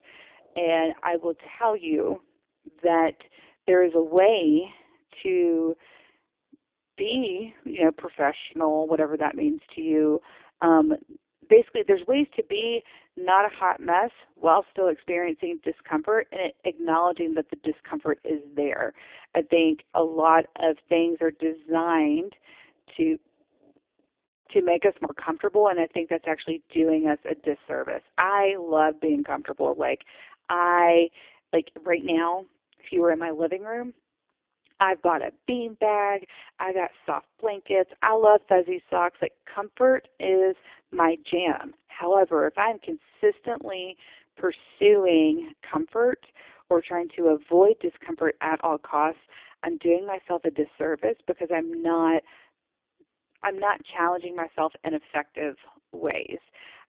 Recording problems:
phone-call audio; poor line; nothing above 3 kHz

